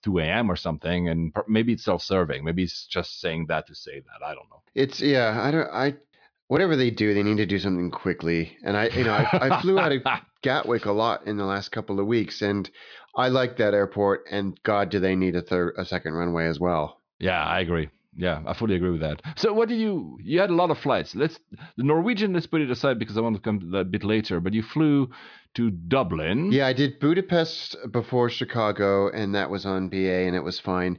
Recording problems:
high frequencies cut off; noticeable; nothing above 5.5 kHz

